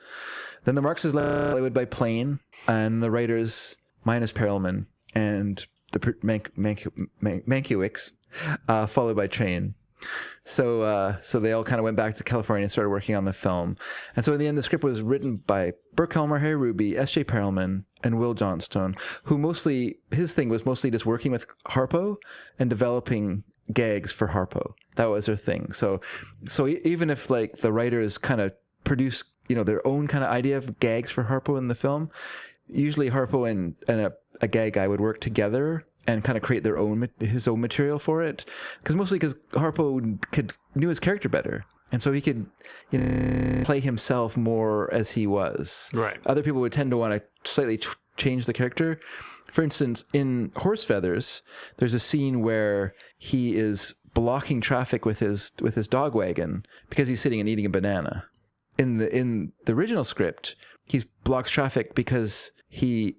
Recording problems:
high frequencies cut off; severe; nothing above 4 kHz
squashed, flat; heavily
audio freezing; at 1 s and at 43 s for 0.5 s

